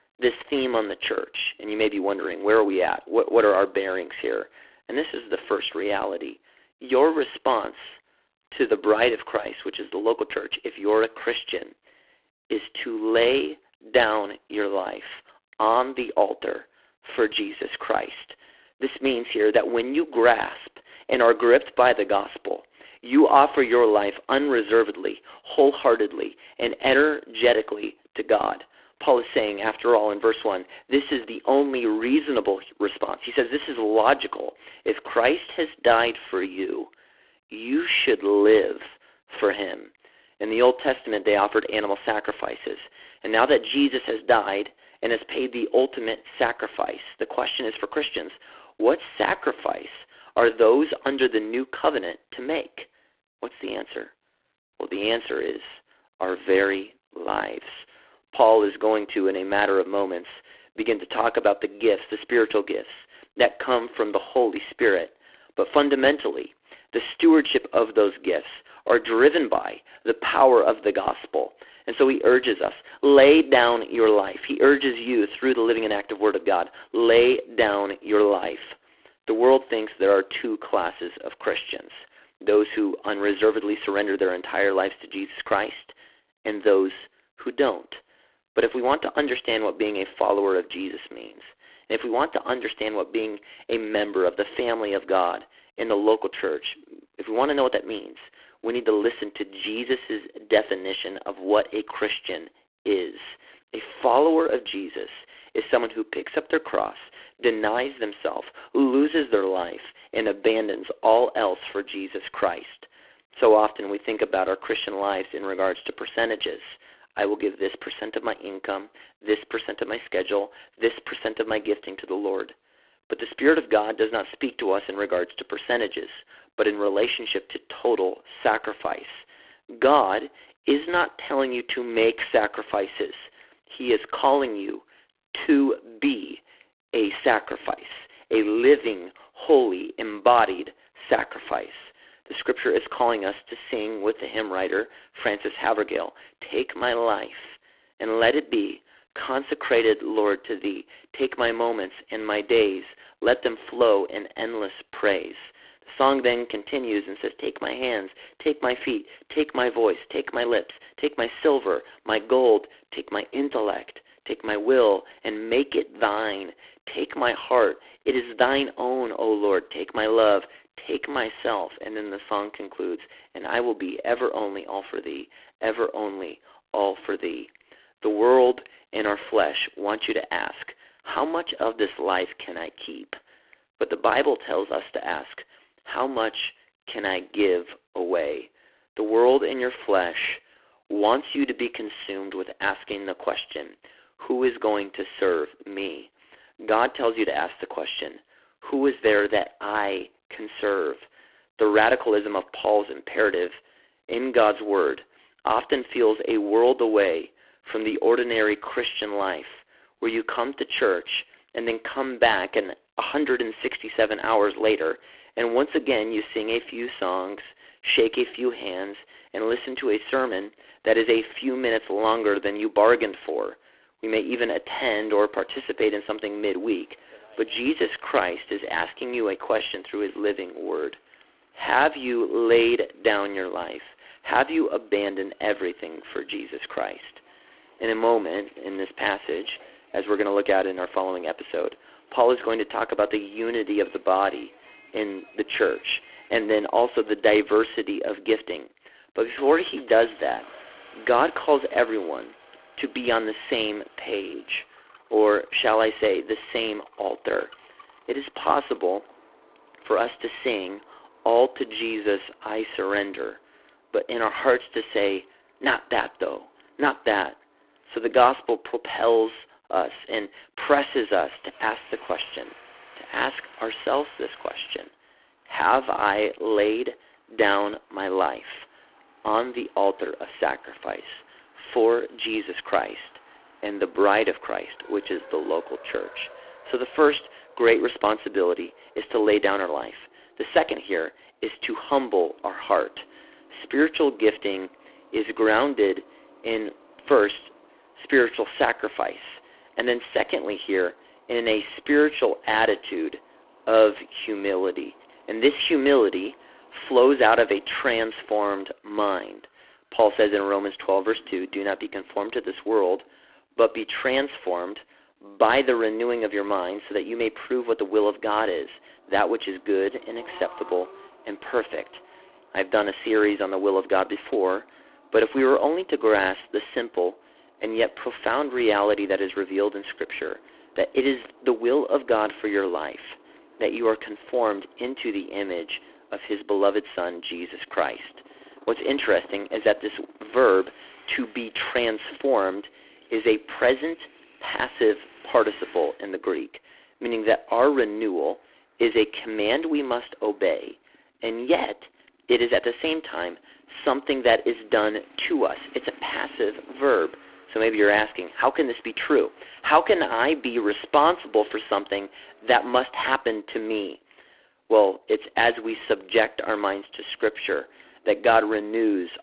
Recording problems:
phone-call audio; poor line
traffic noise; faint; from 3:45 on; 30 dB below the speech

